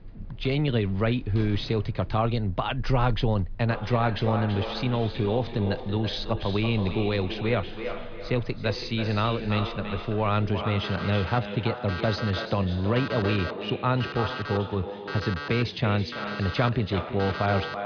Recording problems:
echo of what is said; strong; from 3.5 s on; 330 ms later, 9 dB below the speech
high frequencies cut off; noticeable; nothing above 5.5 kHz
alarms or sirens; noticeable; throughout; 15 dB below the speech

